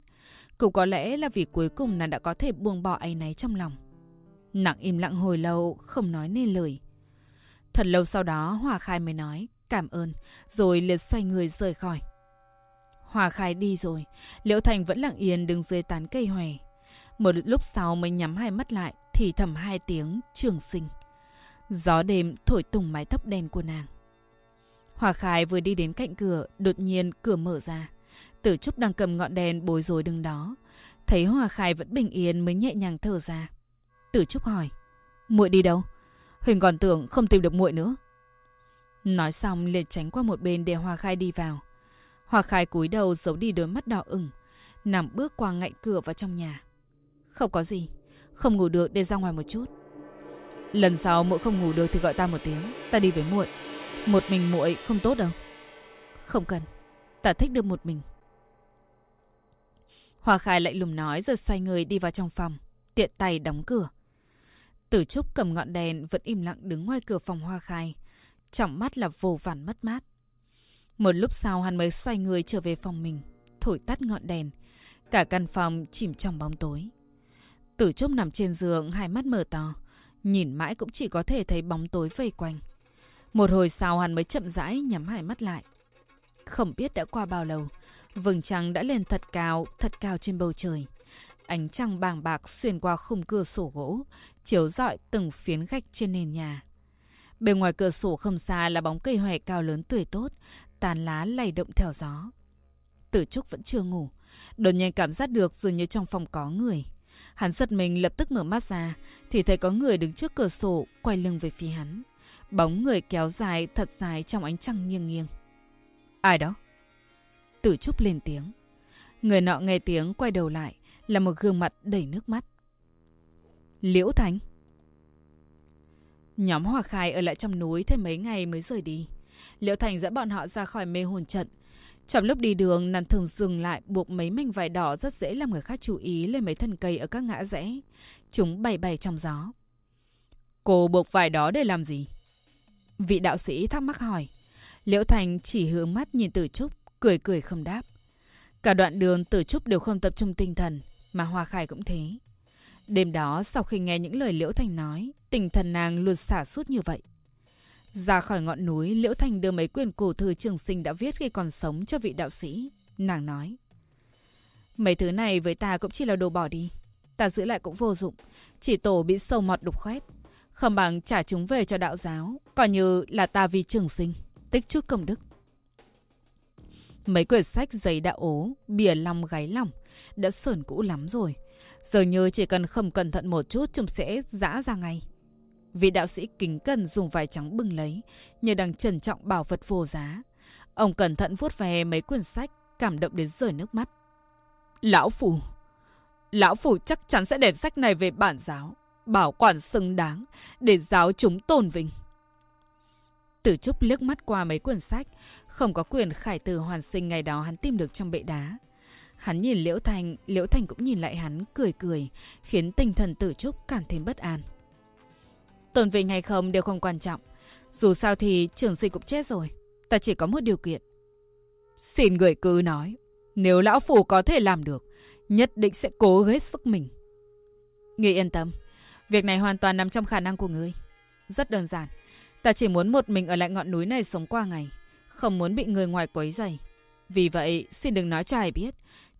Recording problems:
high frequencies cut off; severe; nothing above 4 kHz
background music; faint; throughout; 25 dB below the speech

